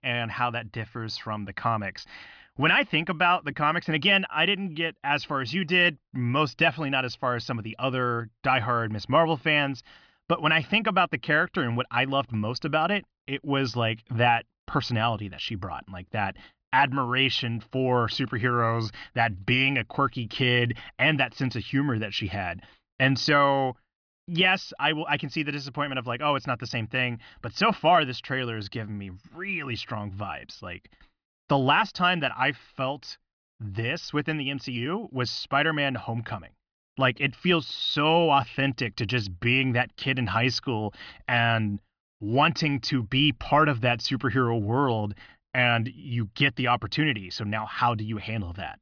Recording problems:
high frequencies cut off; noticeable; nothing above 5.5 kHz

